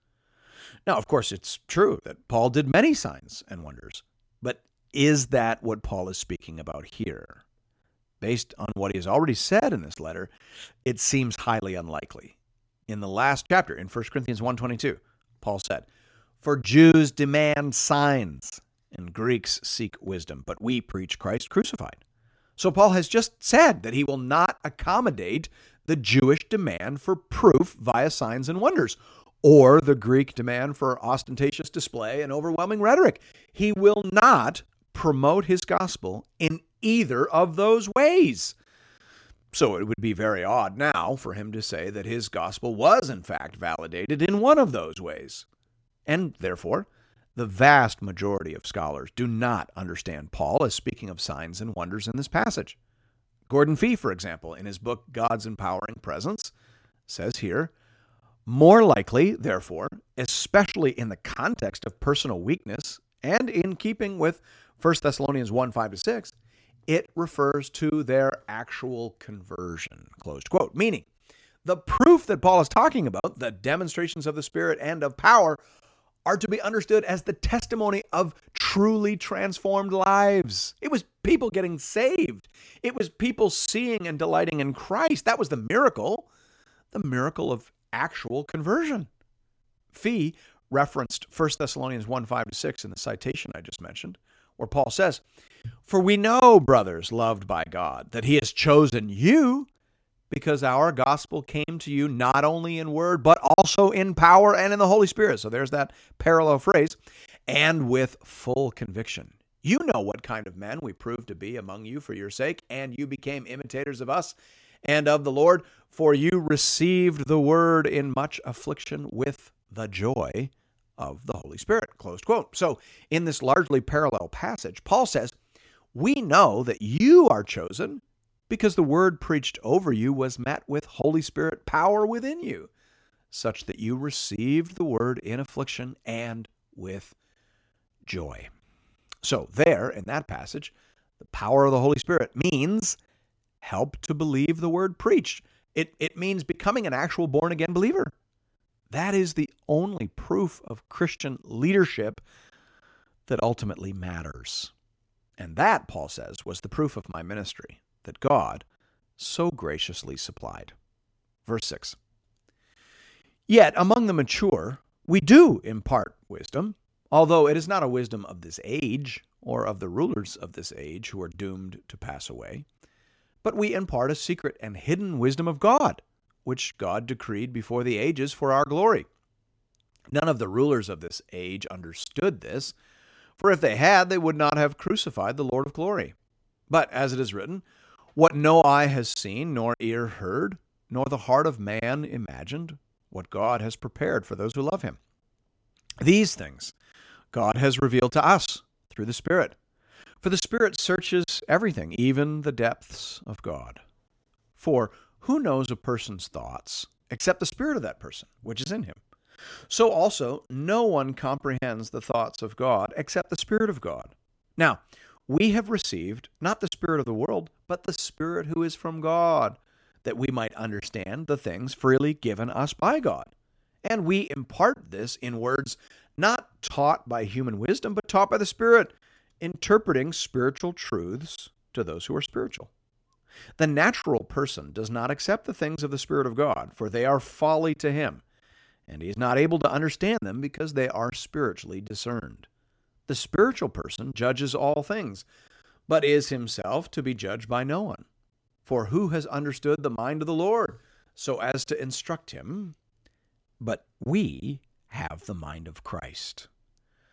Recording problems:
high frequencies cut off; noticeable; nothing above 8 kHz
choppy; occasionally; 4% of the speech affected

